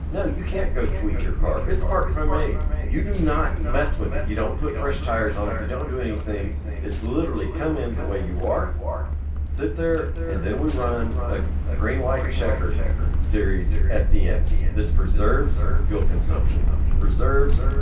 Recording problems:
echo of what is said; strong; throughout; 380 ms later, 10 dB below the speech
off-mic speech; far
high frequencies cut off; severe; nothing above 4 kHz
room echo; slight; dies away in 0.3 s
wind noise on the microphone; occasional gusts; 15 dB below the speech
low rumble; noticeable; throughout; 15 dB below the speech

